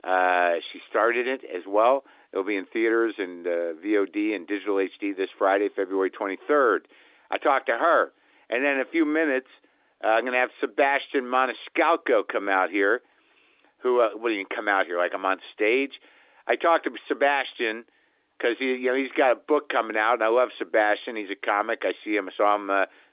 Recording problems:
phone-call audio

